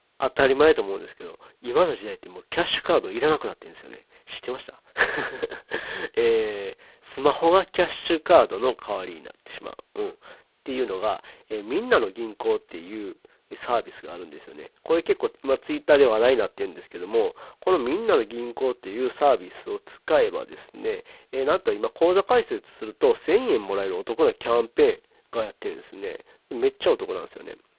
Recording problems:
phone-call audio; poor line; nothing above 4 kHz

